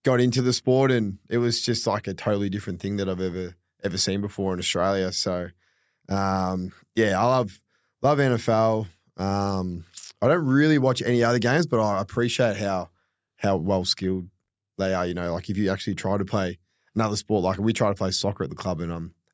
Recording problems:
high frequencies cut off; noticeable; nothing above 8 kHz

